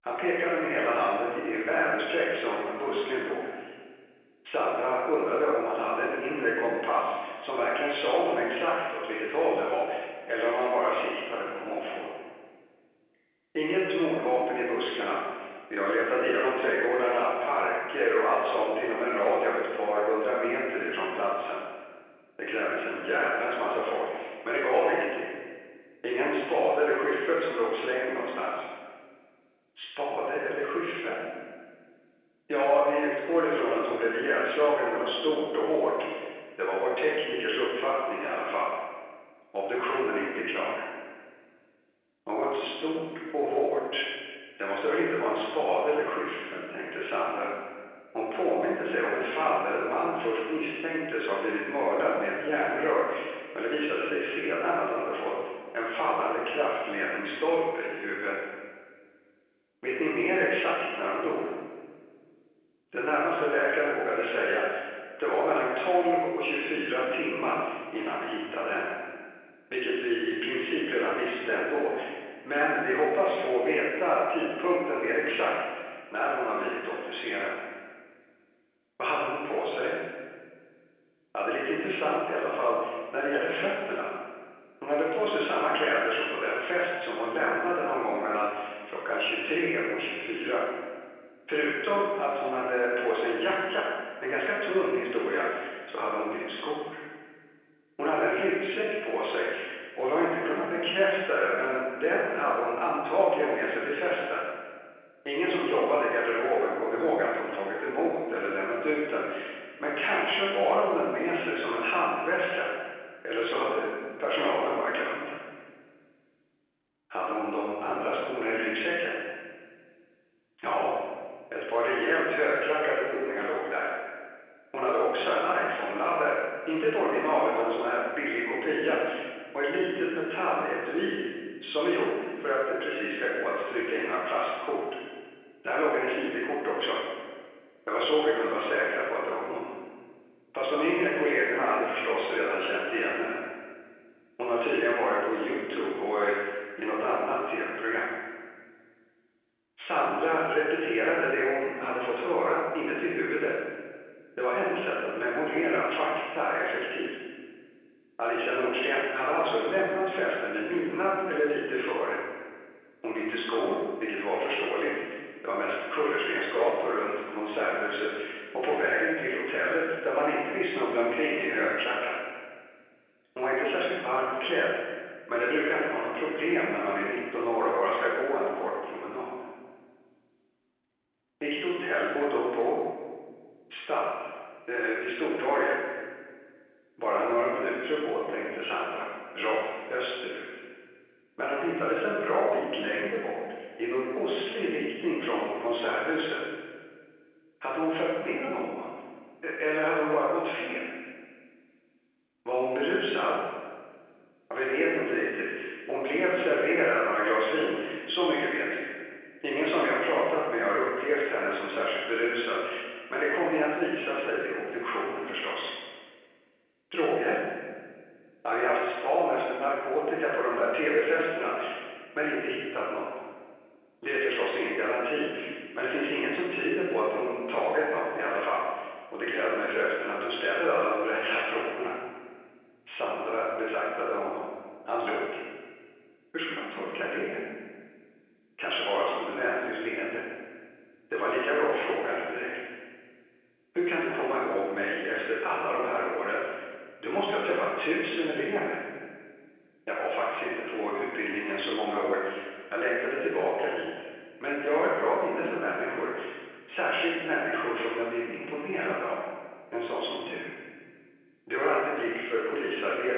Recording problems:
off-mic speech; far
room echo; noticeable; dies away in 1.6 s
phone-call audio; nothing above 3.5 kHz

